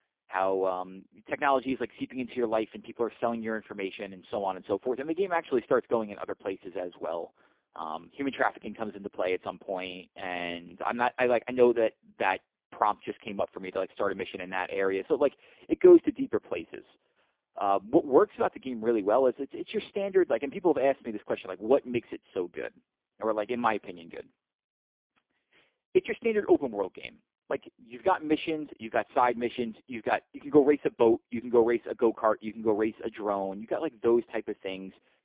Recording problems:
phone-call audio; poor line

